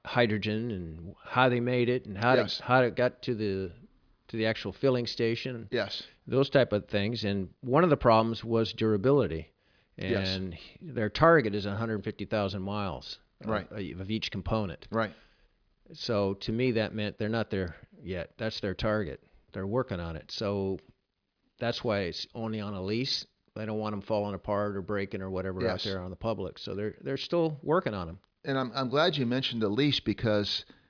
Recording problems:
high frequencies cut off; noticeable; nothing above 5.5 kHz

